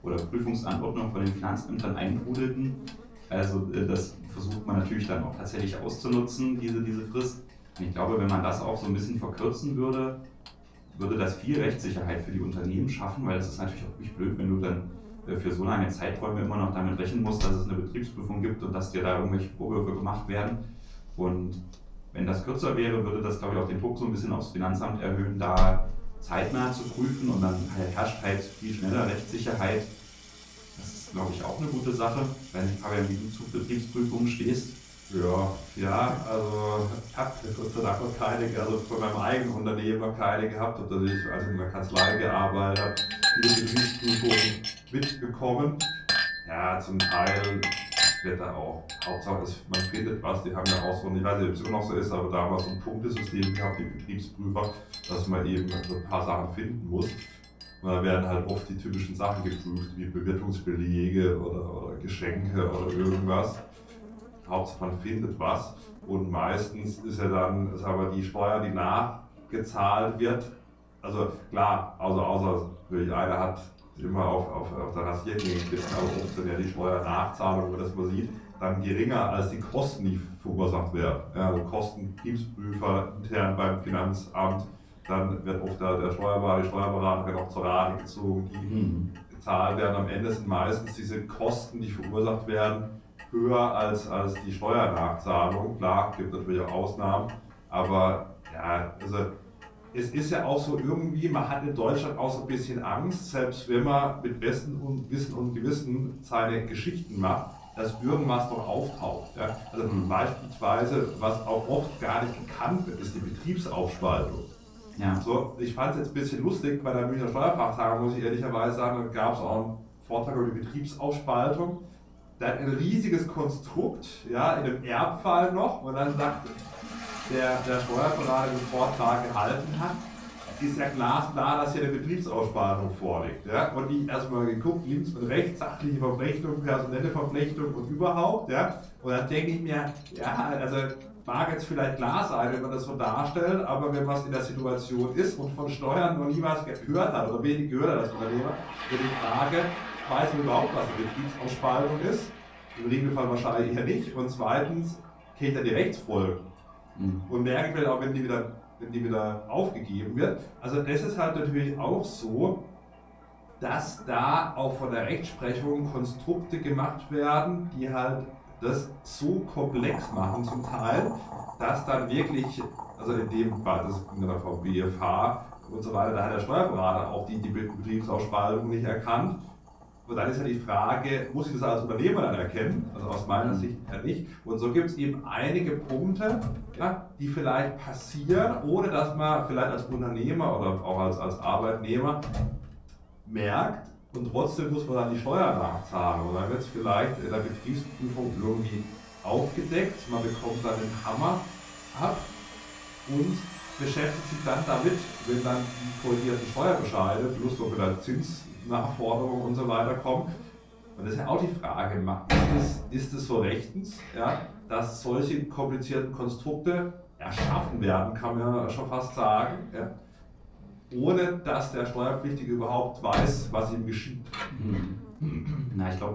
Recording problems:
off-mic speech; far
high frequencies cut off; noticeable; nothing above 8 kHz
room echo; slight; dies away in 0.4 s
household noises; loud; throughout; 6 dB below the speech
electrical hum; faint; throughout; 60 Hz, 30 dB below the speech

